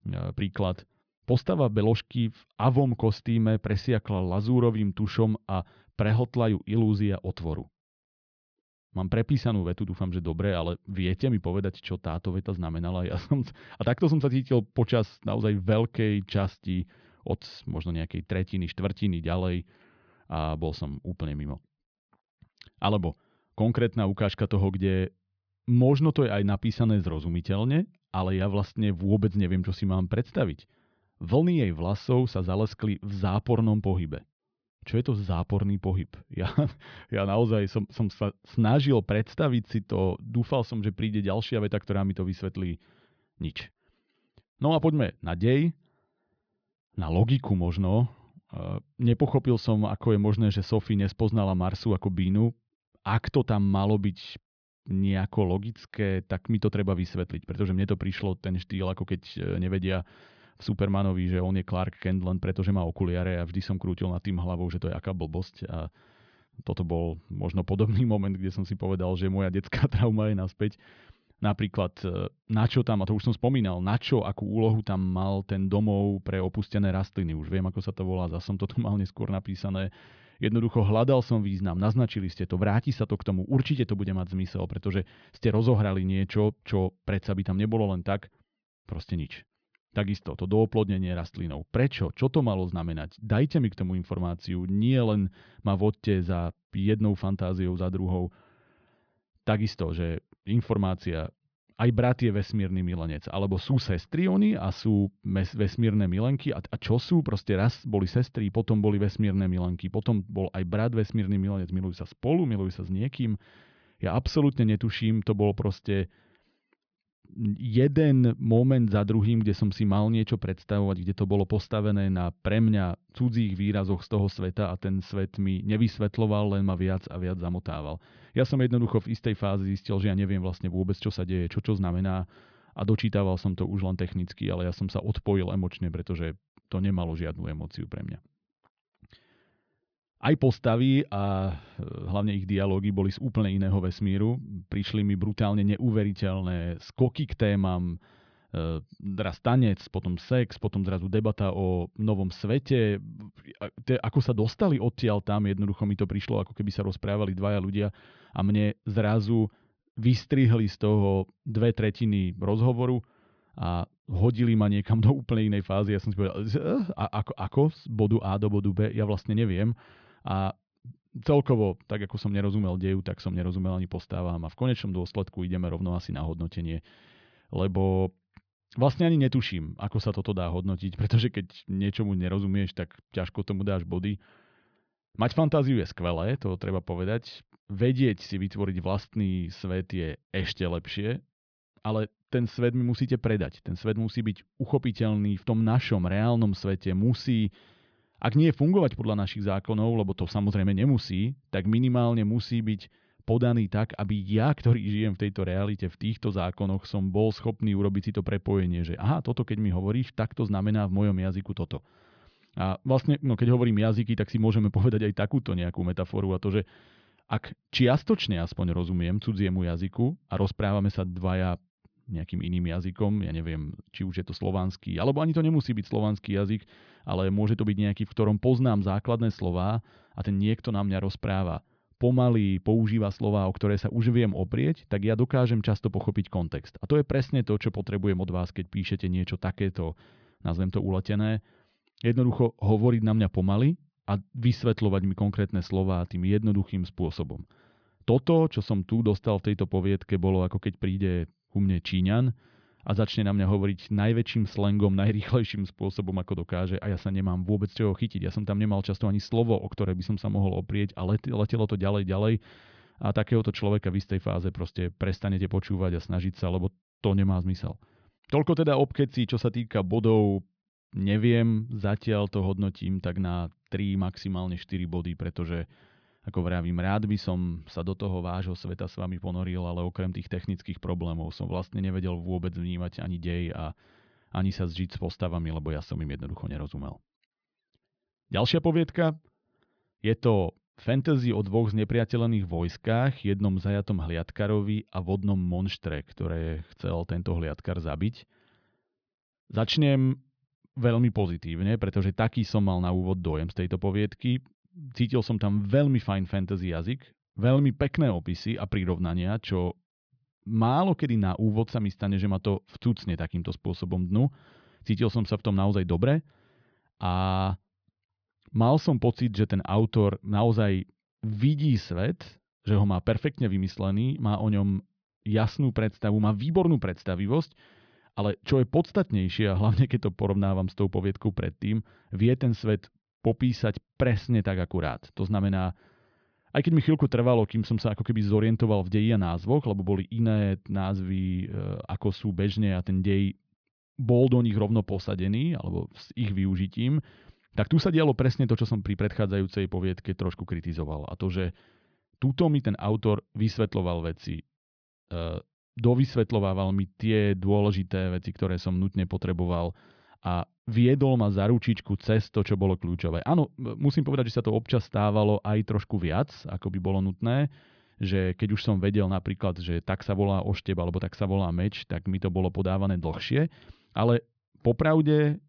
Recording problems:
high frequencies cut off; noticeable; nothing above 5.5 kHz

